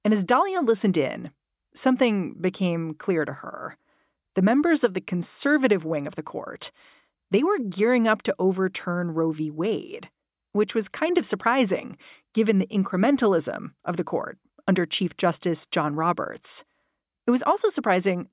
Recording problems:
high frequencies cut off; severe; nothing above 4 kHz

